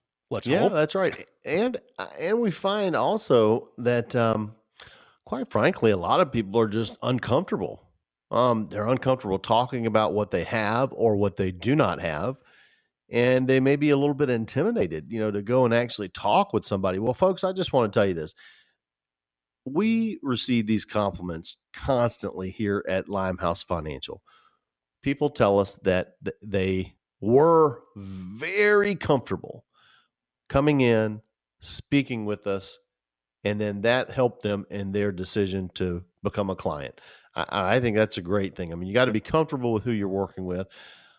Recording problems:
high frequencies cut off; severe; nothing above 4 kHz

